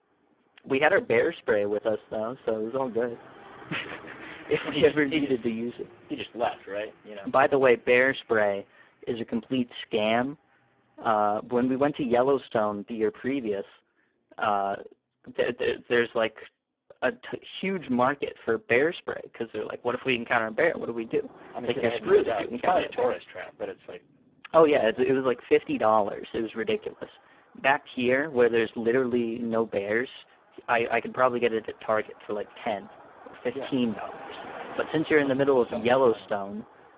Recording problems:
phone-call audio; poor line
traffic noise; faint; throughout; 20 dB below the speech

